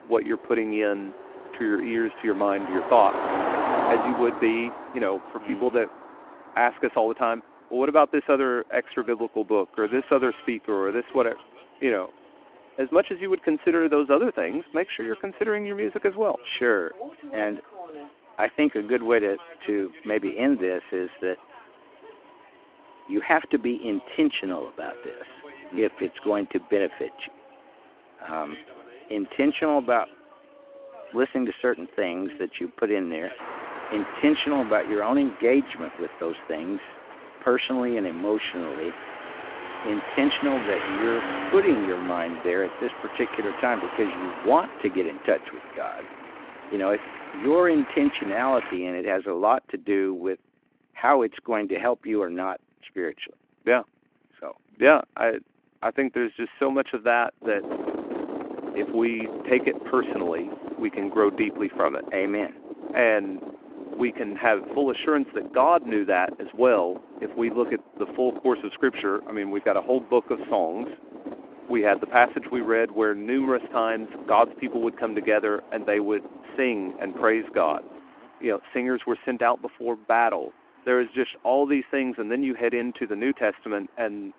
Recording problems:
phone-call audio
traffic noise; noticeable; throughout; 10 dB below the speech

